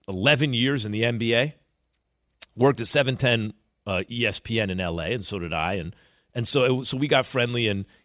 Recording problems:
high frequencies cut off; severe; nothing above 4 kHz

